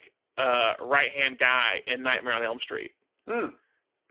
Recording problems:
phone-call audio; poor line; nothing above 3.5 kHz

